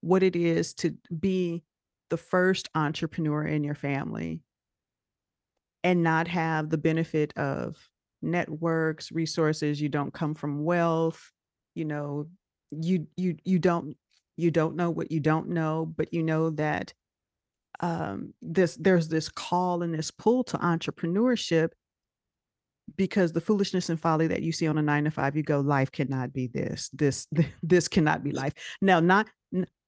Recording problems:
high frequencies cut off; noticeable; nothing above 8 kHz

